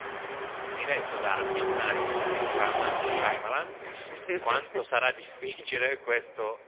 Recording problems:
phone-call audio; poor line; nothing above 3.5 kHz
traffic noise; loud; throughout; 1 dB below the speech

